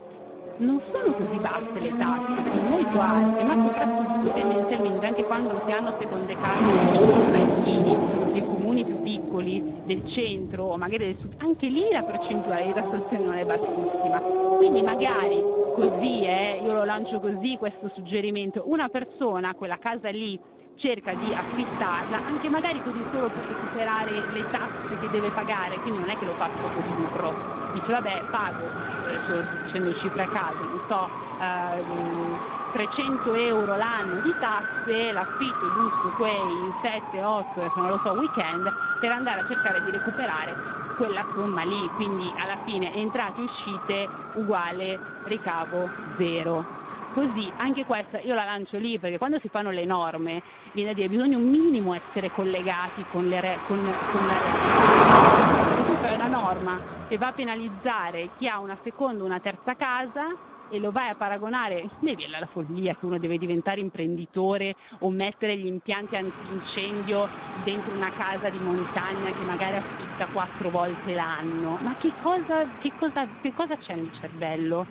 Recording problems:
phone-call audio; nothing above 3.5 kHz
traffic noise; very loud; throughout; 2 dB above the speech

